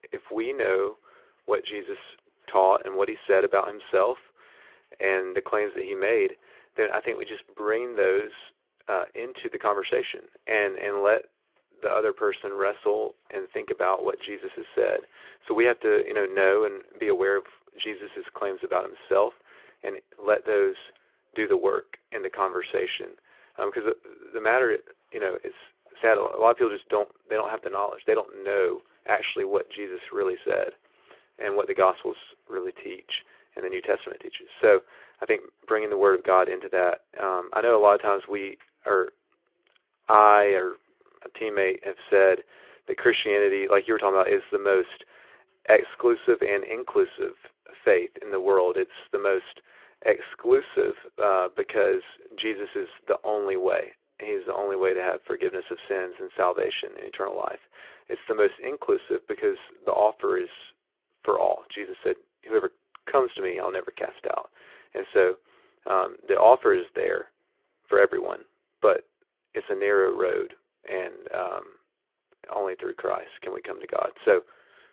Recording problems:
phone-call audio

